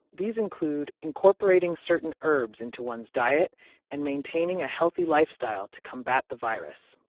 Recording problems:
phone-call audio; poor line

